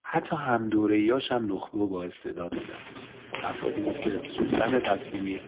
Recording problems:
phone-call audio; poor line
footsteps; loud; from 2.5 s on; peak 1 dB above the speech

